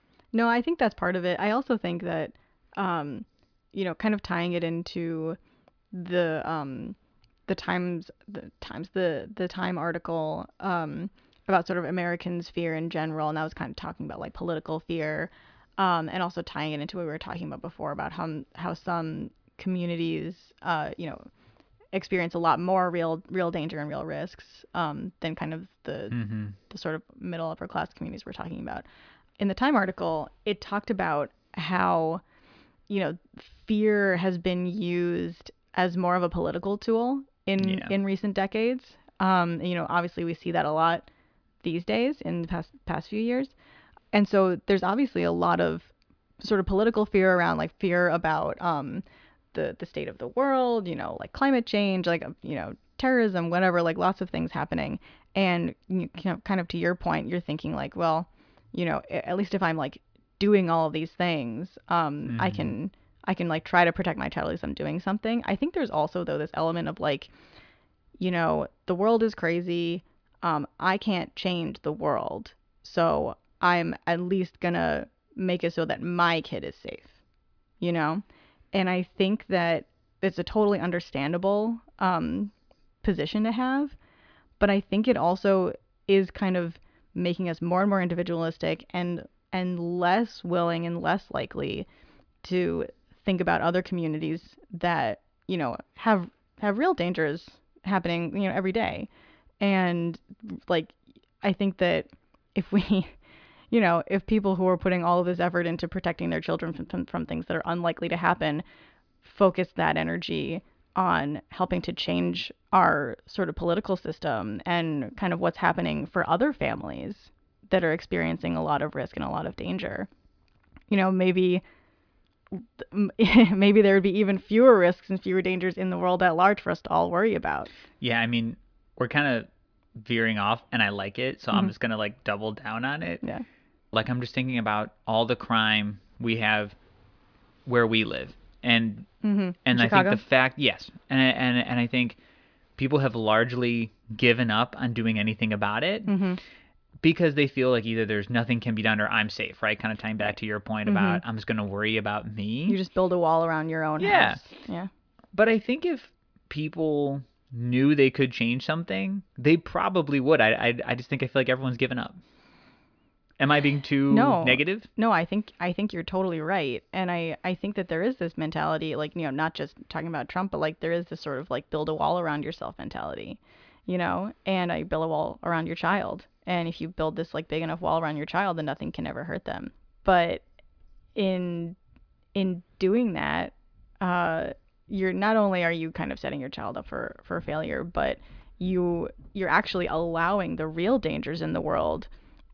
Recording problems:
high frequencies cut off; noticeable; nothing above 5.5 kHz

